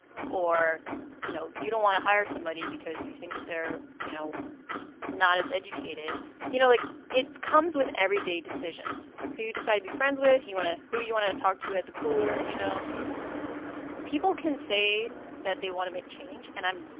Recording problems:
phone-call audio; poor line; nothing above 3 kHz
traffic noise; loud; throughout; 10 dB below the speech

